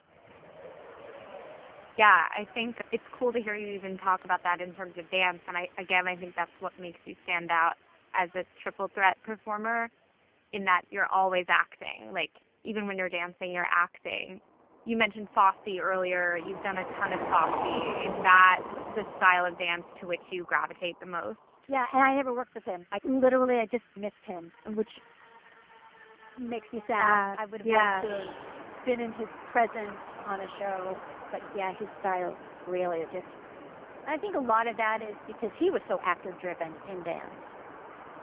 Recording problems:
phone-call audio; poor line; nothing above 3 kHz
traffic noise; noticeable; throughout; 15 dB below the speech

